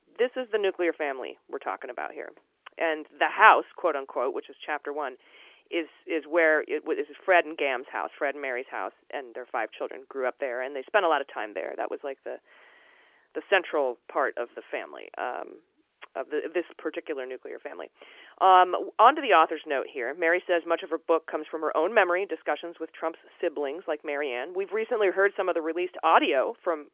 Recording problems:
phone-call audio

